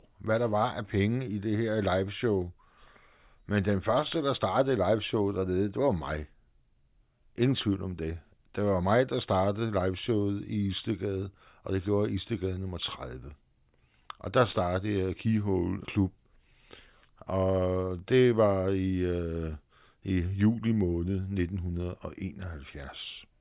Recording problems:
high frequencies cut off; severe; nothing above 4 kHz

